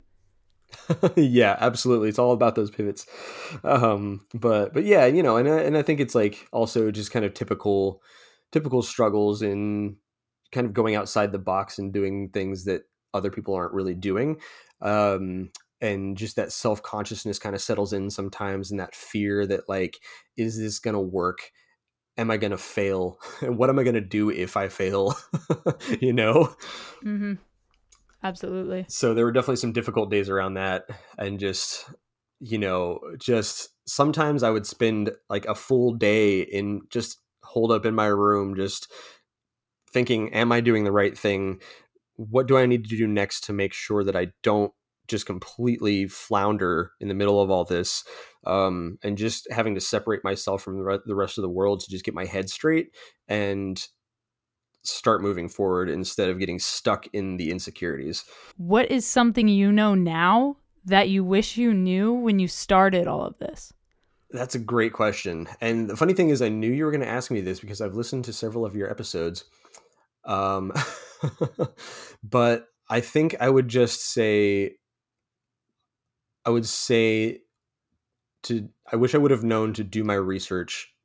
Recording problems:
high frequencies cut off; noticeable; nothing above 8 kHz

